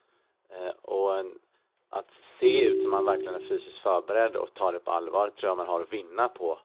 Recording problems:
phone-call audio
phone ringing; loud; at 2.5 s; peak 4 dB above the speech

